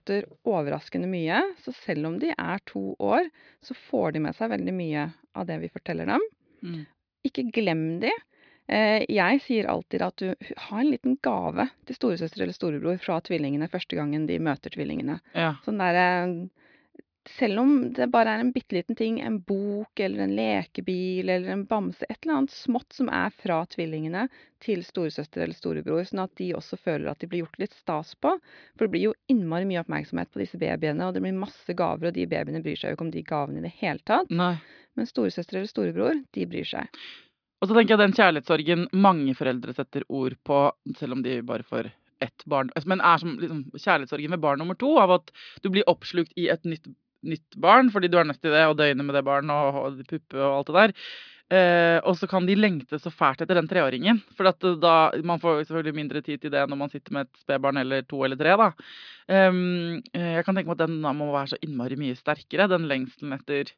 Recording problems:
high frequencies cut off; noticeable; nothing above 5.5 kHz

